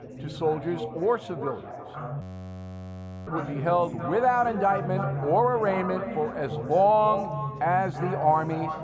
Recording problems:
echo of what is said; strong; throughout; 330 ms later, 10 dB below the speech
high frequencies cut off; noticeable; nothing above 8 kHz
muffled; very slightly; fading above 2 kHz
chatter from many people; noticeable; throughout; 10 dB below the speech
audio freezing; at 2 s for 1 s

